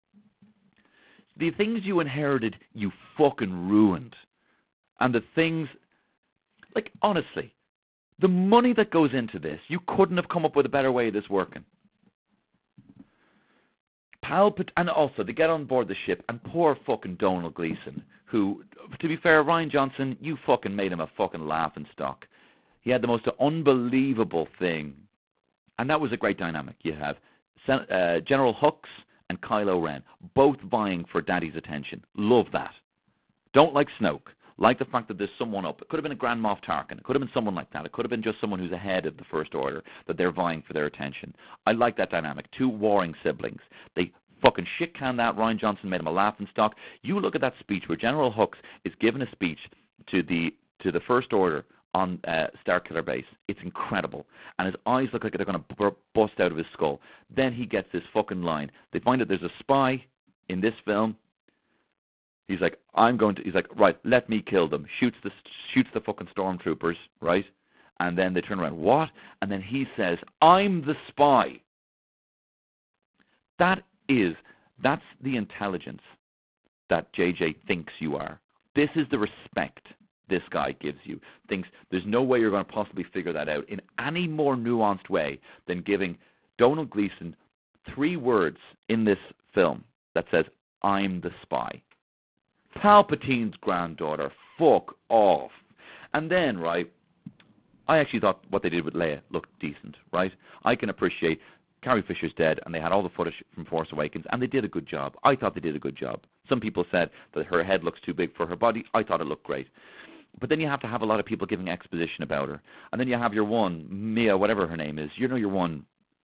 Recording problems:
phone-call audio; poor line; nothing above 4 kHz

